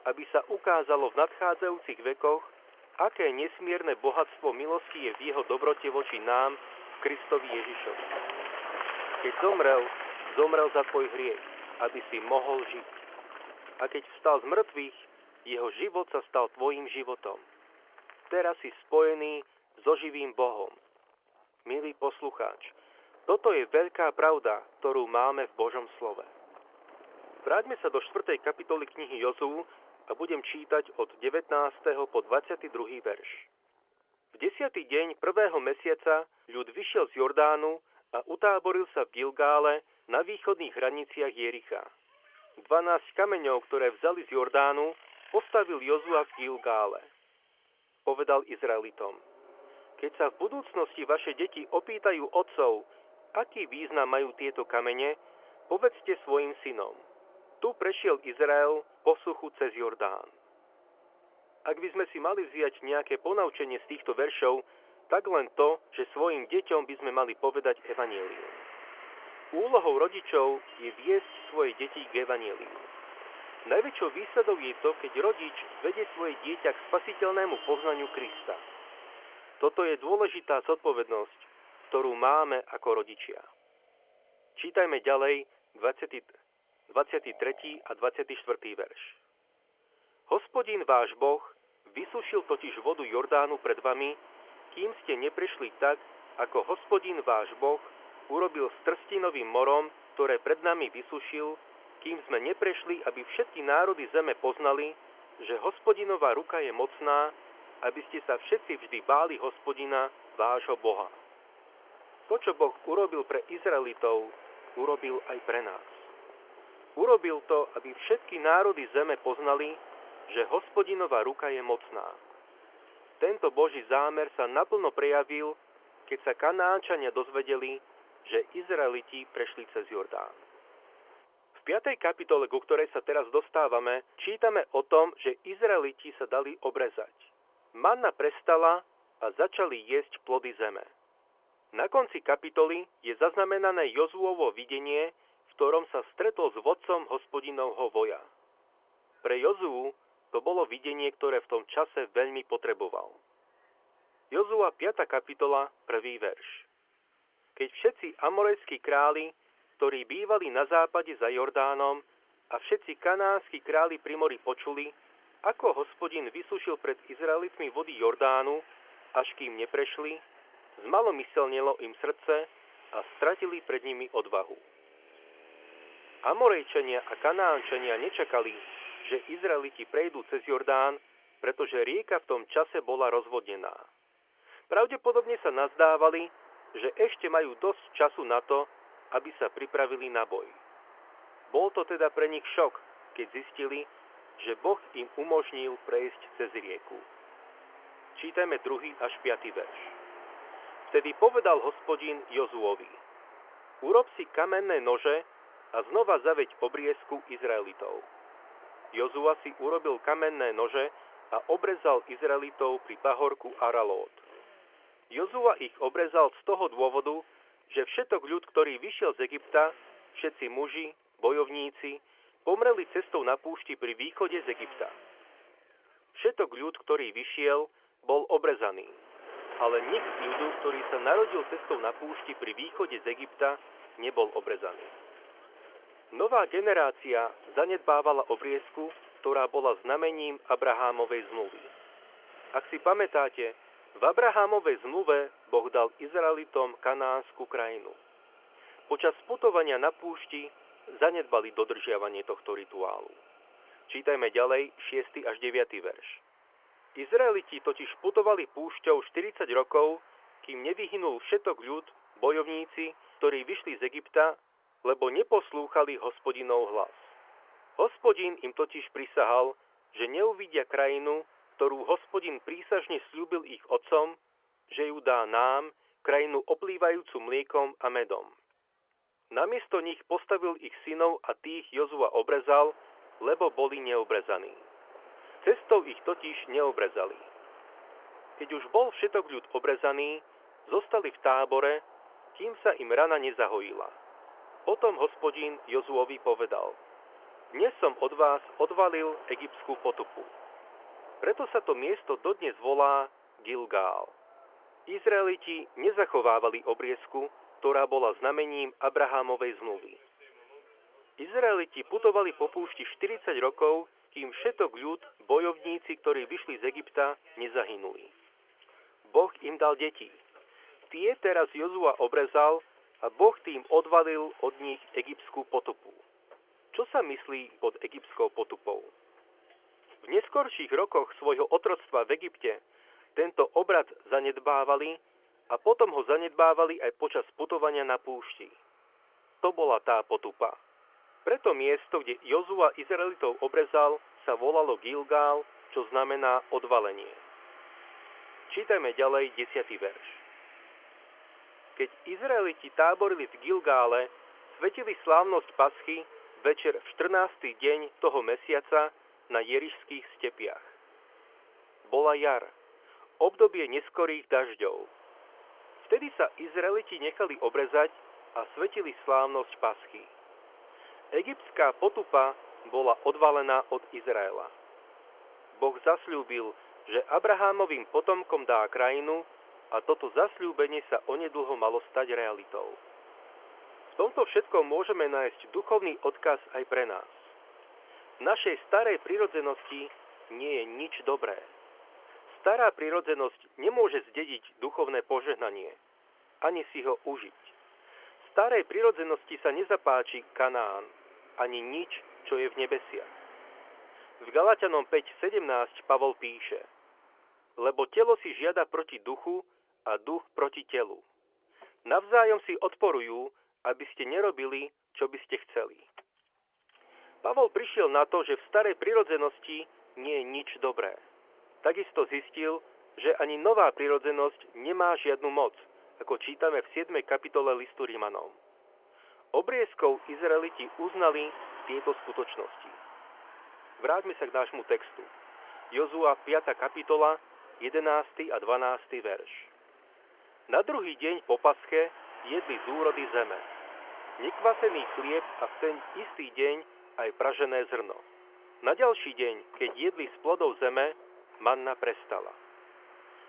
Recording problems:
phone-call audio
traffic noise; faint; throughout; 20 dB below the speech

